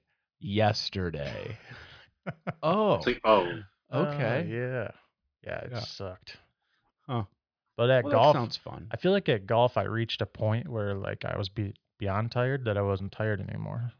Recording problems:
high frequencies cut off; noticeable; nothing above 5.5 kHz

